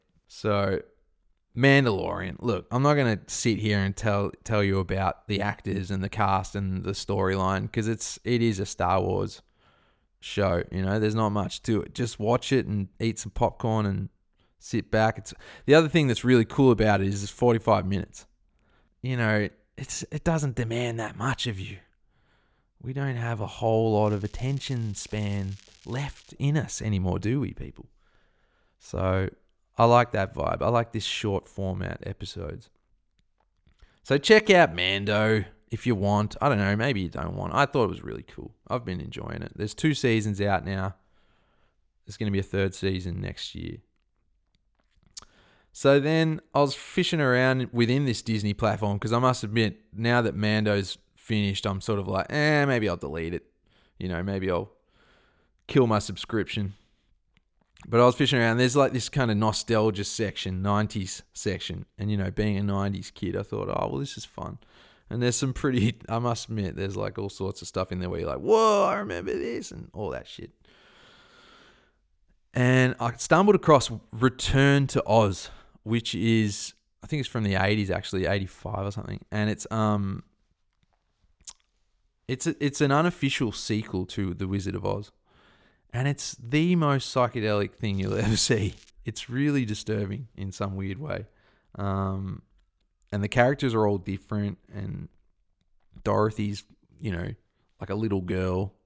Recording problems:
high frequencies cut off; noticeable; nothing above 8 kHz
crackling; faint; from 24 to 26 s and at 1:28; 25 dB below the speech

